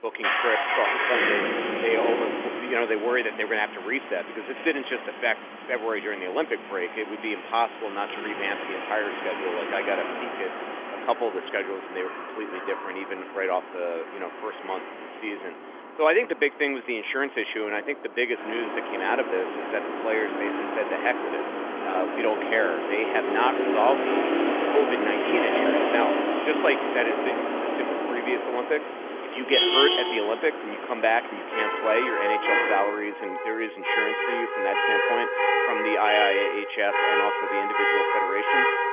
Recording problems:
phone-call audio; nothing above 3.5 kHz
traffic noise; very loud; throughout; 1 dB above the speech

